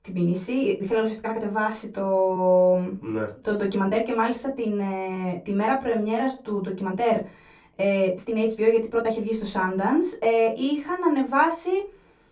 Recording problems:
high frequencies cut off; severe; nothing above 4 kHz
room echo; very slight; dies away in 0.2 s
off-mic speech; somewhat distant
uneven, jittery; strongly; from 1 to 11 s

